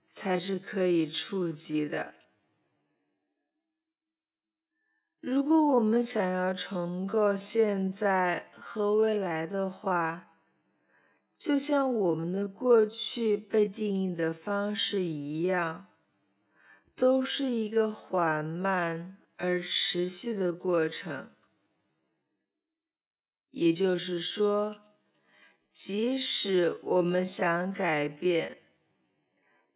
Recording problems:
high frequencies cut off; severe; nothing above 4 kHz
wrong speed, natural pitch; too slow; 0.5 times normal speed

